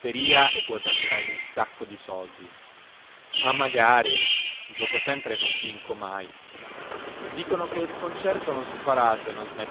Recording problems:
phone-call audio; poor line
animal sounds; very loud; throughout; 1 dB above the speech
rain or running water; loud; throughout; 10 dB below the speech
crackling; noticeable; at 3.5 s; 20 dB below the speech
hiss; faint; throughout; 20 dB below the speech

